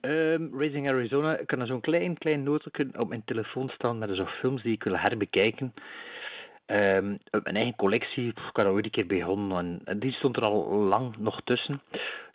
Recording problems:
phone-call audio; nothing above 3.5 kHz

